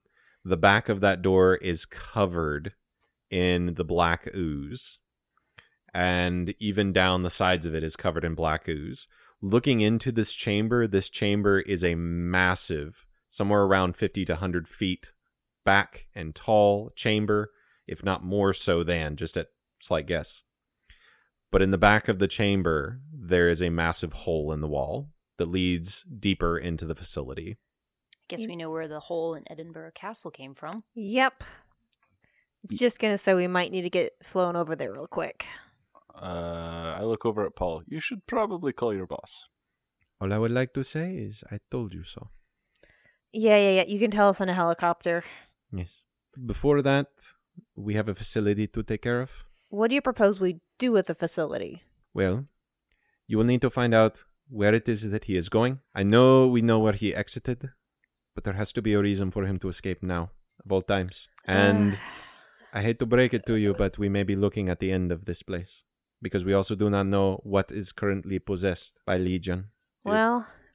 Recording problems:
high frequencies cut off; severe; nothing above 4 kHz

